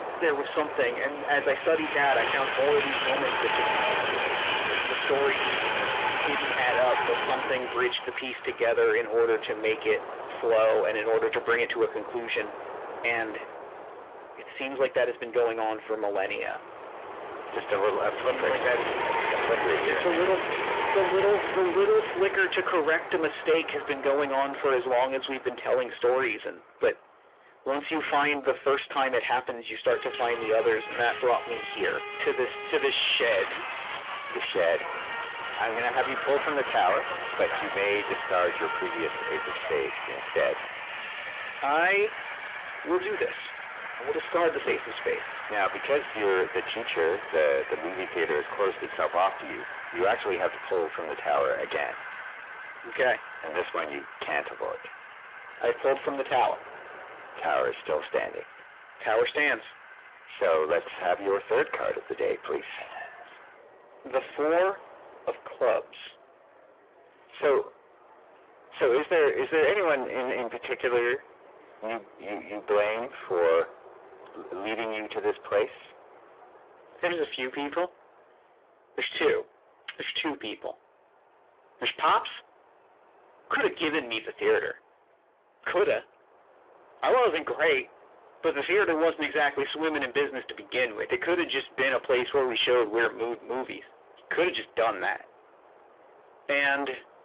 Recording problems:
distortion; heavy; 7 dB below the speech
phone-call audio; nothing above 3.5 kHz
train or aircraft noise; loud; throughout; 5 dB below the speech

